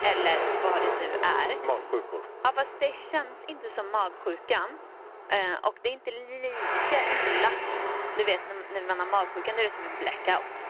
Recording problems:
phone-call audio
traffic noise; loud; throughout; 1 dB below the speech

